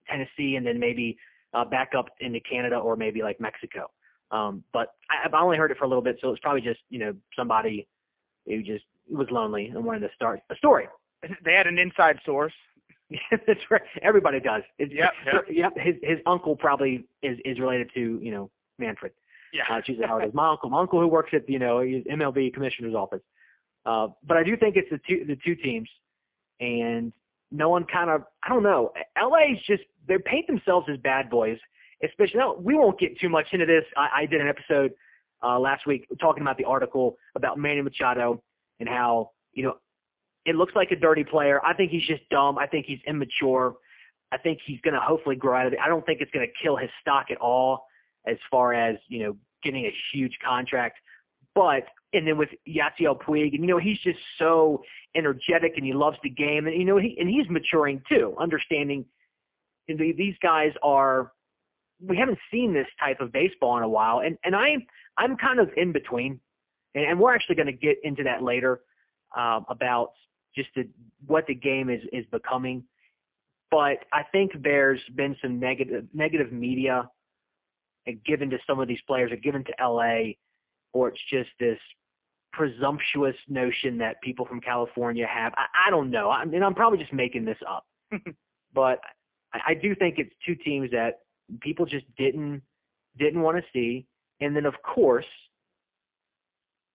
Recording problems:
phone-call audio; poor line

